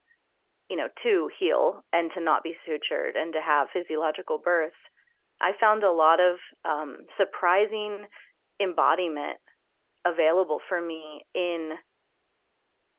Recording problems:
phone-call audio

